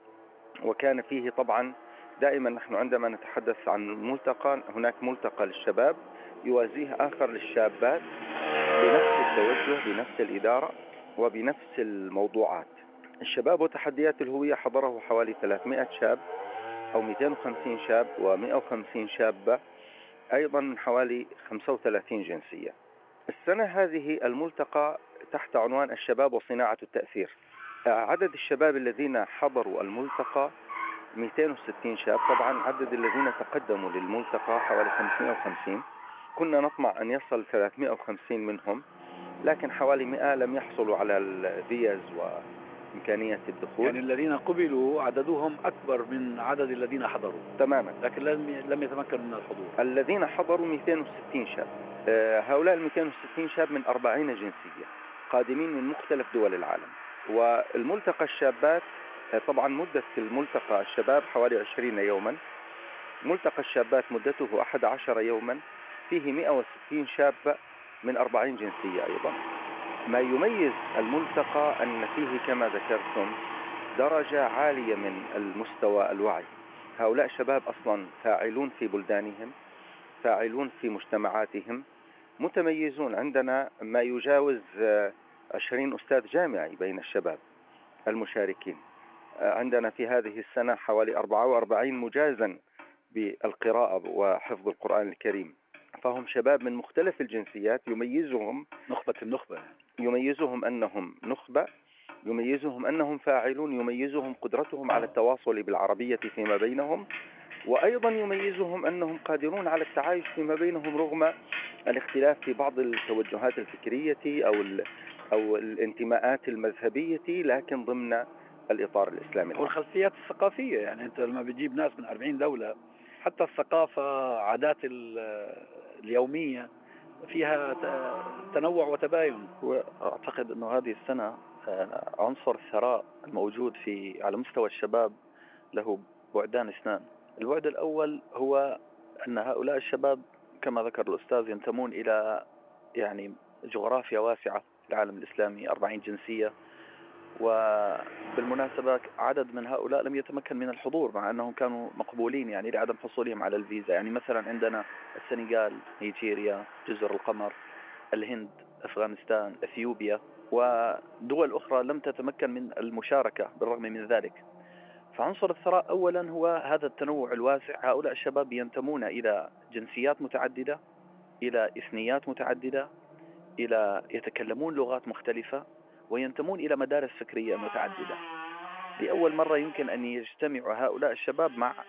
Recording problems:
phone-call audio
traffic noise; loud; throughout; 9 dB below the speech

